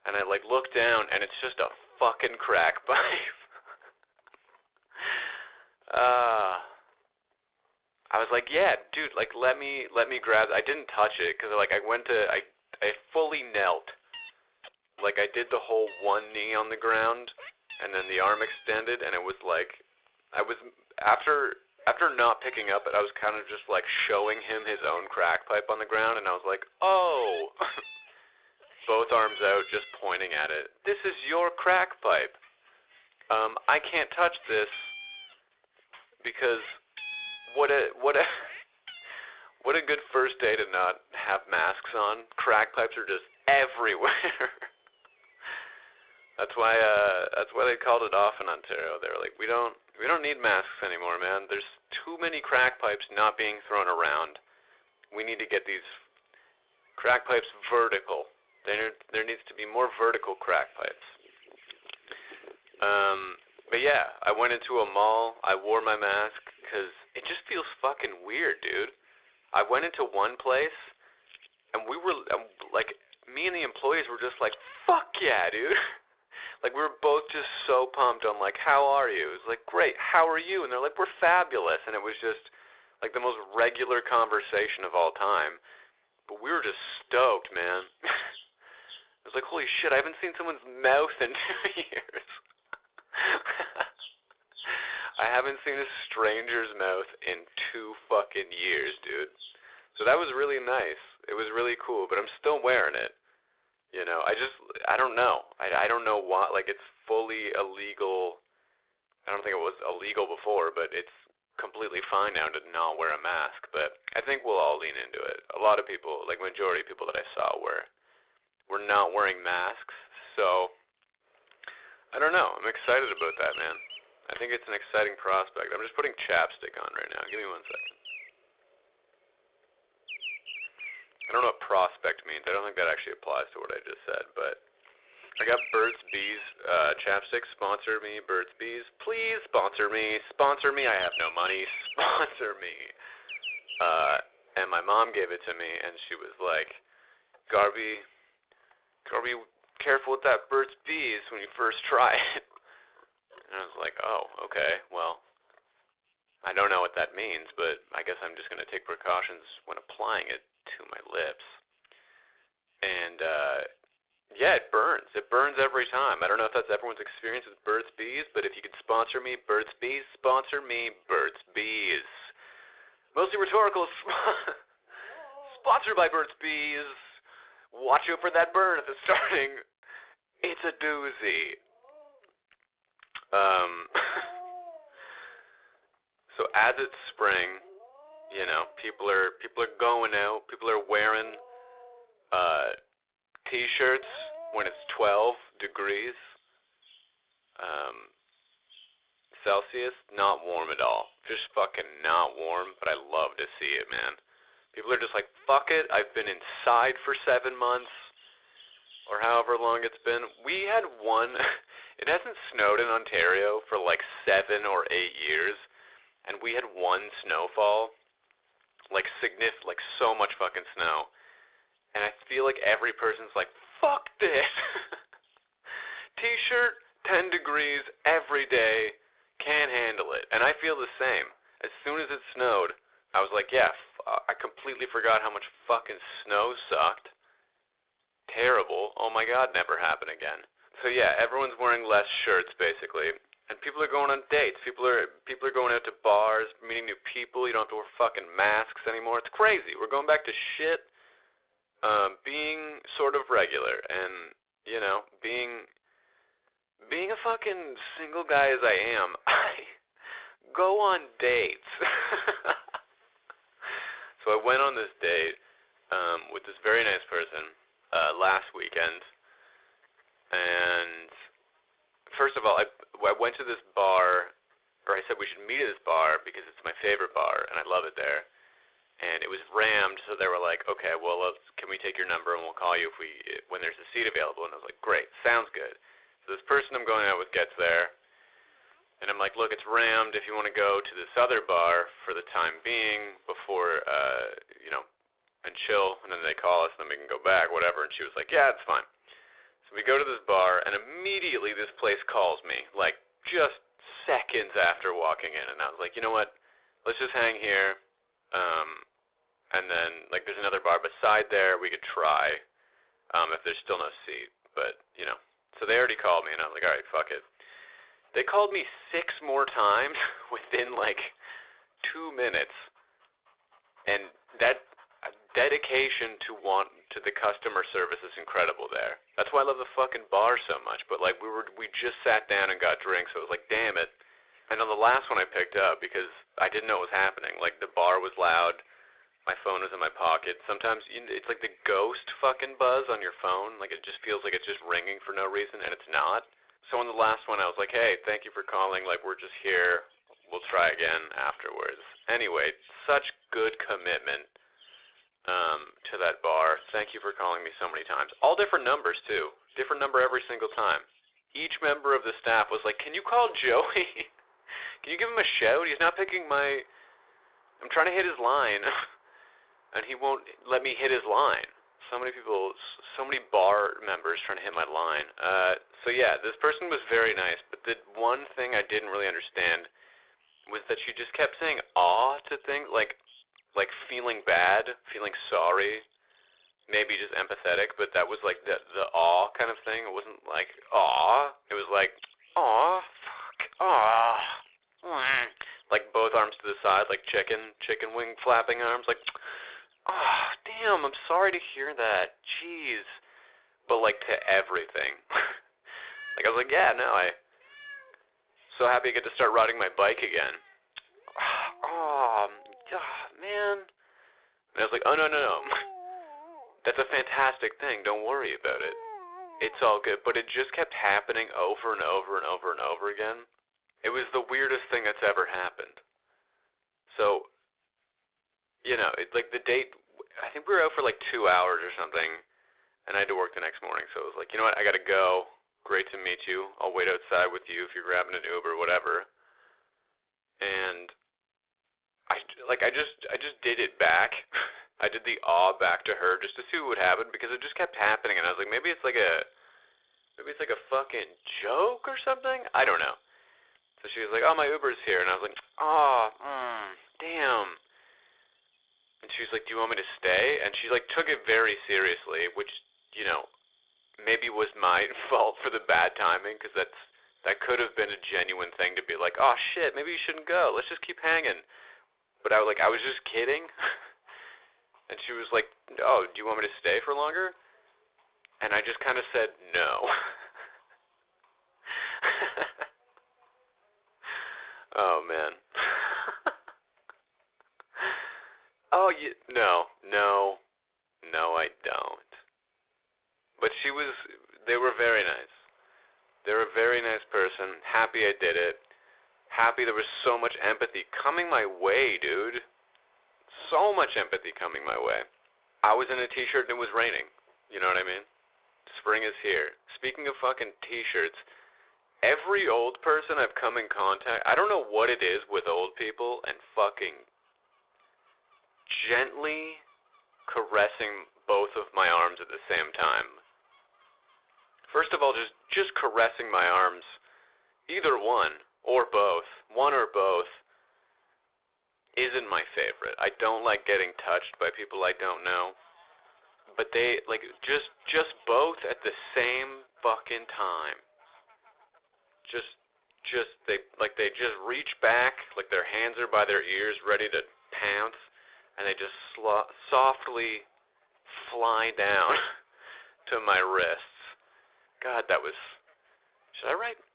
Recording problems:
phone-call audio
animal sounds; noticeable; throughout; 20 dB below the speech

